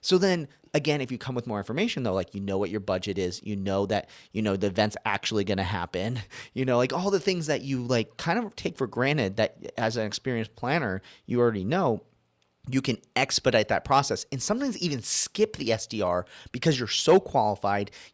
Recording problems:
high frequencies cut off; noticeable; nothing above 8 kHz

